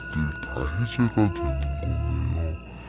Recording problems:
high frequencies cut off; severe; nothing above 4 kHz
wrong speed and pitch; too slow and too low; 0.5 times normal speed
muffled; very slightly; fading above 4 kHz
electrical hum; loud; throughout; 60 Hz, 5 dB below the speech
alarms or sirens; noticeable; throughout; 10 dB below the speech

